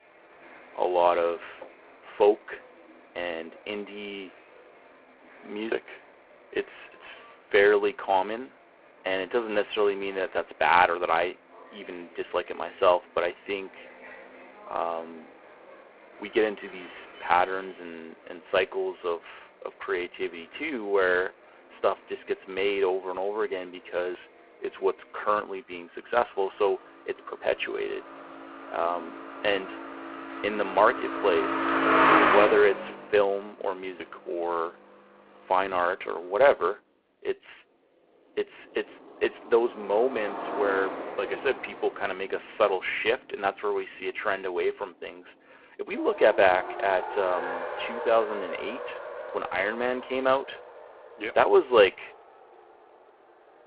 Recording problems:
phone-call audio; poor line; nothing above 4 kHz
traffic noise; loud; throughout; 4 dB below the speech

